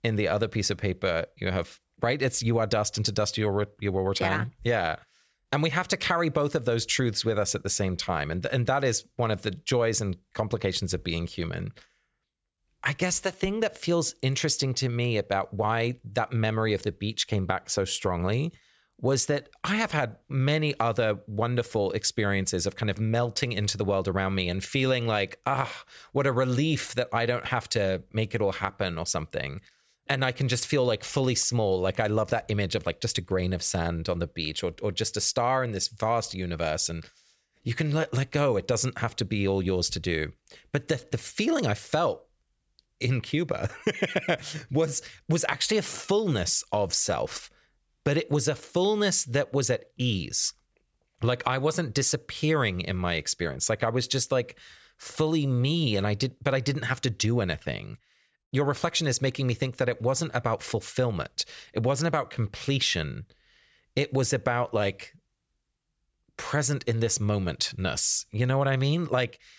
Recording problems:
high frequencies cut off; noticeable; nothing above 8 kHz

